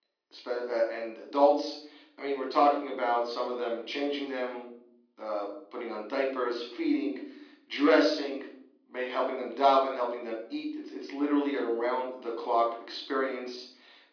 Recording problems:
room echo; noticeable; dies away in 0.5 s
thin; somewhat; fading below 300 Hz
high frequencies cut off; noticeable; nothing above 5.5 kHz
off-mic speech; somewhat distant

